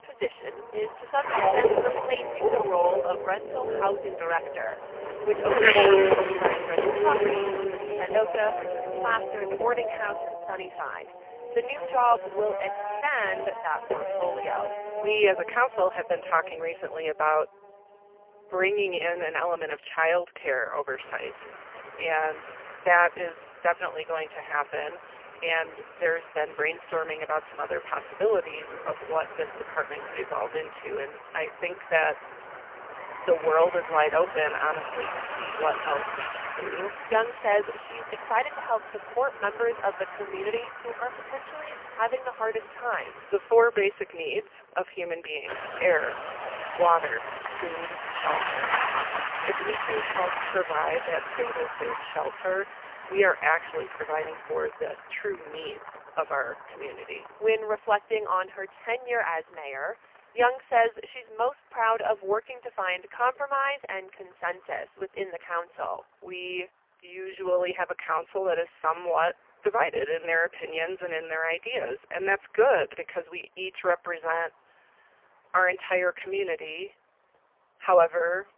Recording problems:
phone-call audio; poor line; nothing above 3 kHz
traffic noise; loud; throughout; 2 dB below the speech

